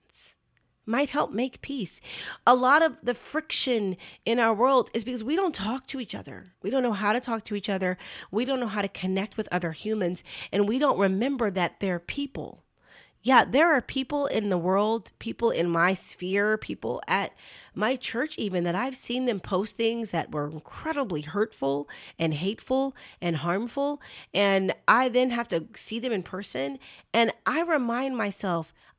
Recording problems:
high frequencies cut off; severe; nothing above 4 kHz

